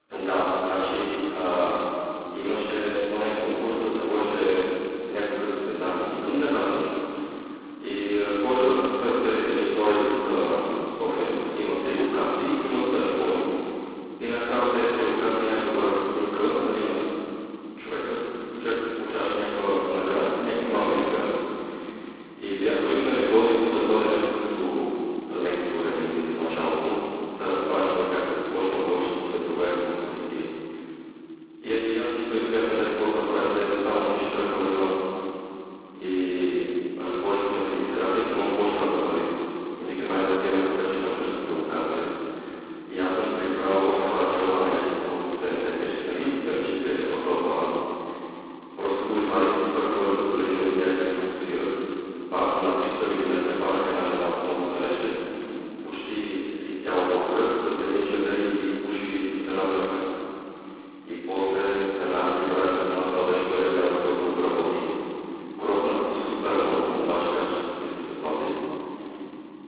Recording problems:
phone-call audio; poor line; nothing above 4 kHz
room echo; strong; dies away in 3 s
off-mic speech; far

